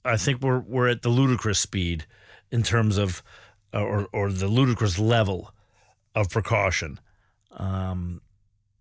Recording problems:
high frequencies cut off; noticeable; nothing above 8 kHz

